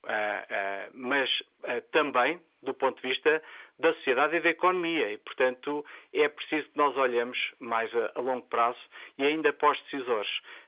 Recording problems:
phone-call audio; nothing above 3.5 kHz
distortion; slight; 4% of the sound clipped

